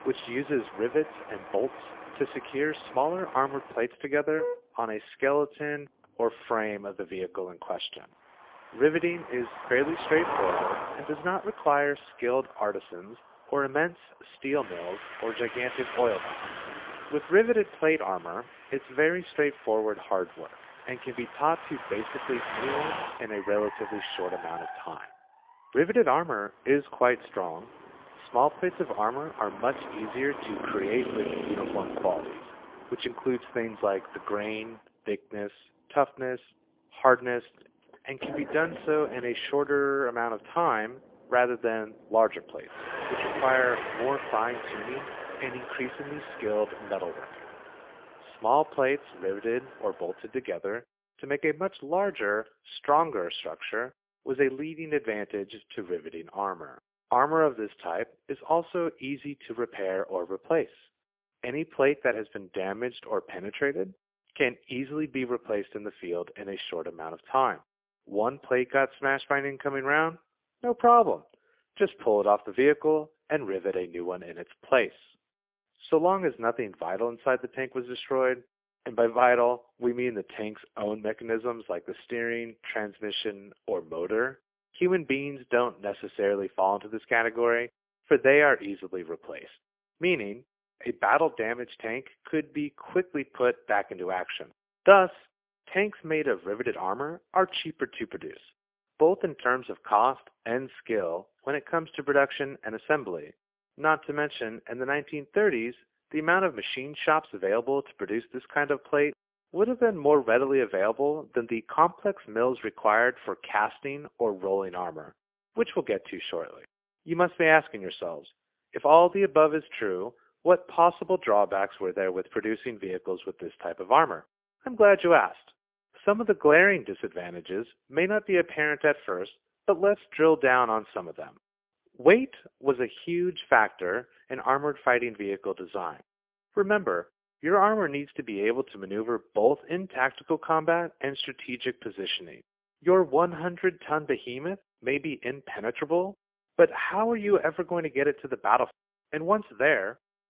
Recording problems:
phone-call audio; poor line; nothing above 3.5 kHz
traffic noise; noticeable; until 50 s; 10 dB below the speech

